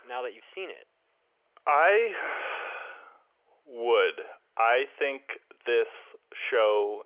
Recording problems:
phone-call audio; nothing above 3.5 kHz

